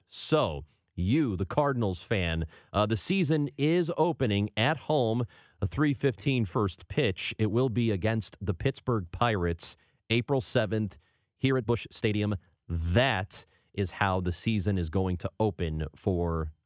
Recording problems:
high frequencies cut off; severe; nothing above 4 kHz
uneven, jittery; strongly; from 5.5 to 14 s

